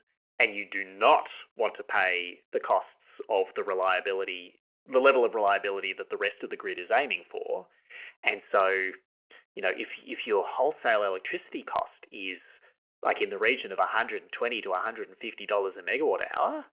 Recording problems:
phone-call audio

